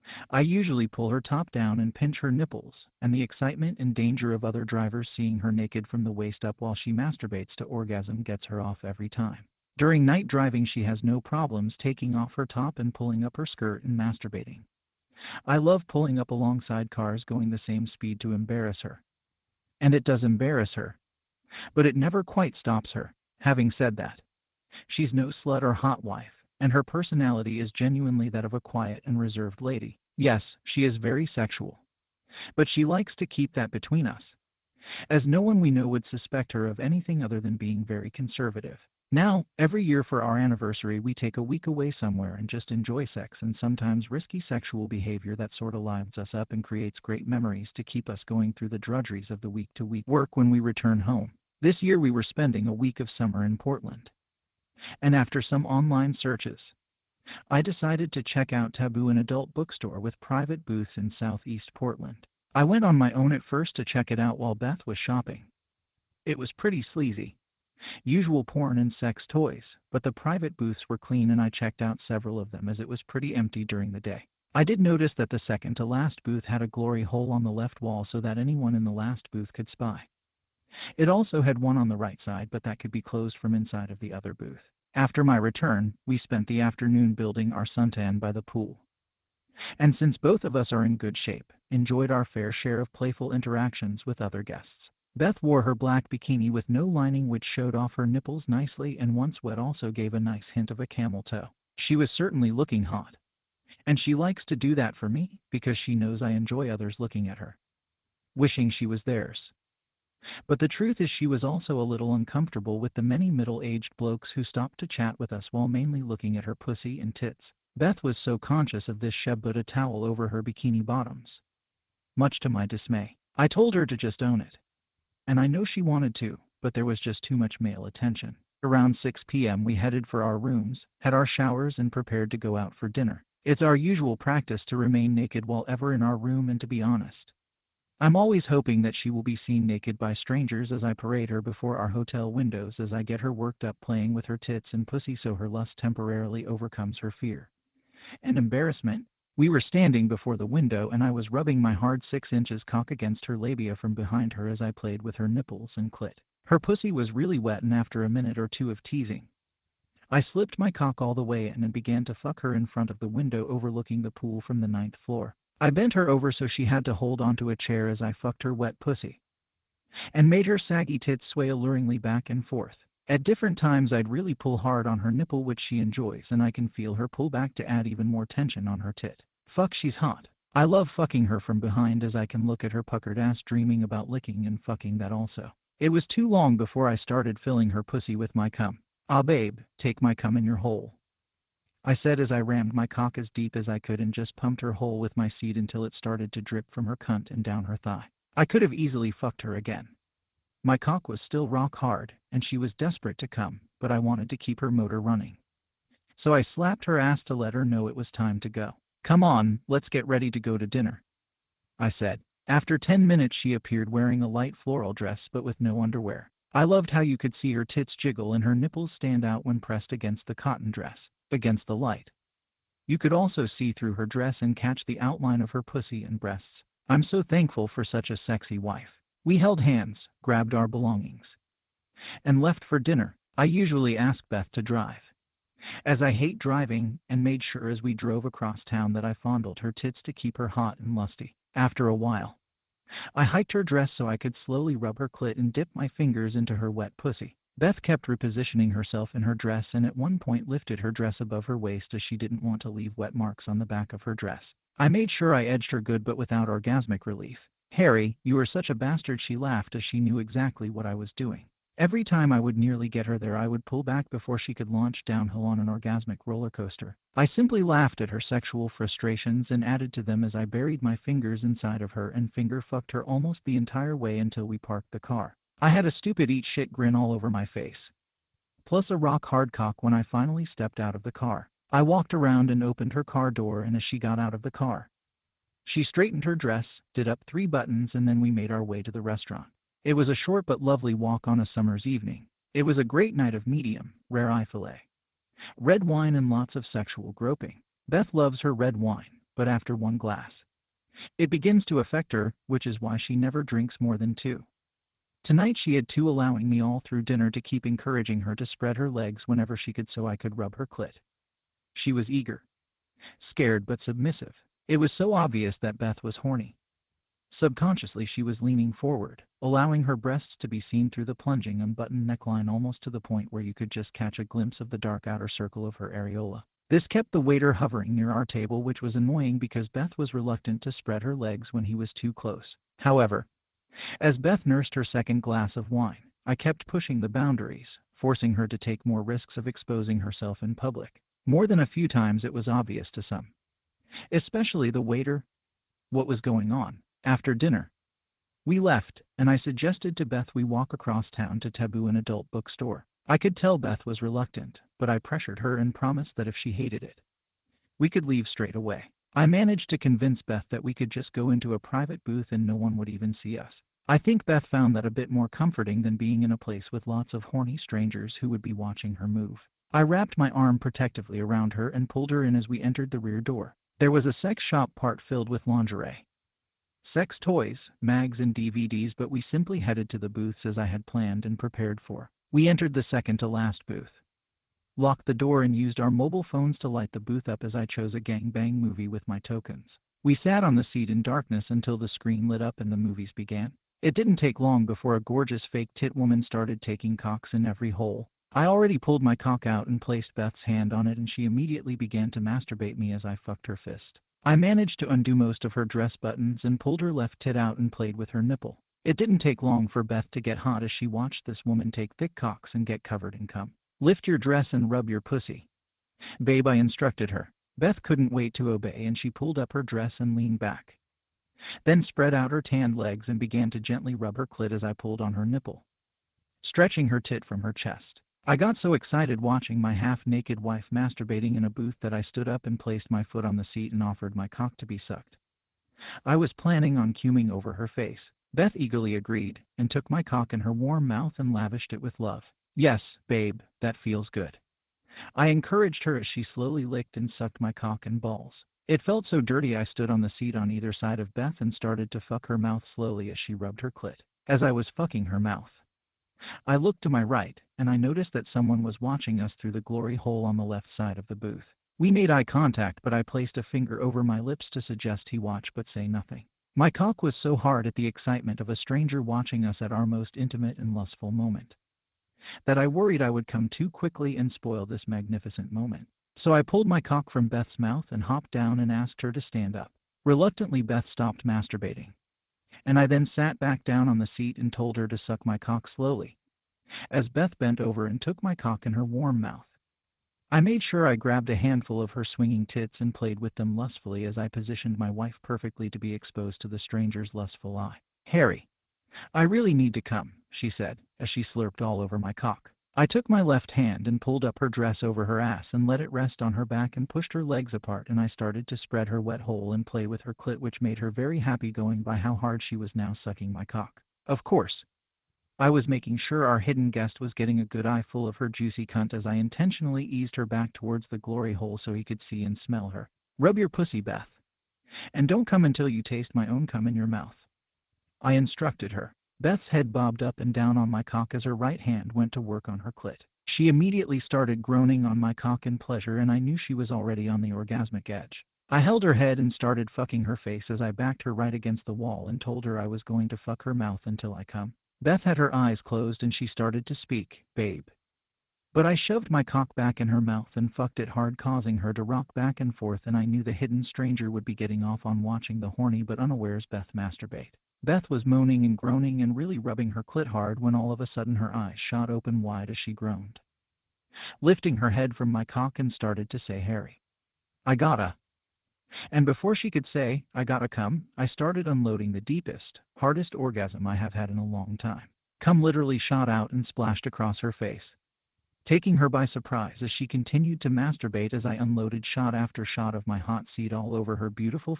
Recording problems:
high frequencies cut off; severe; nothing above 4 kHz
garbled, watery; slightly

